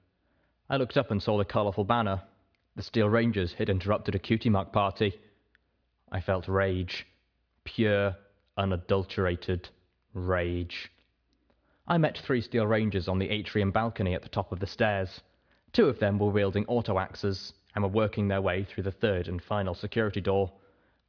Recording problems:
high frequencies cut off; noticeable; nothing above 5.5 kHz

